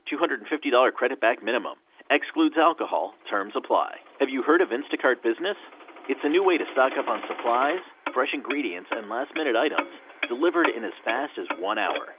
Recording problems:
phone-call audio; nothing above 3.5 kHz
traffic noise; loud; throughout; 9 dB below the speech

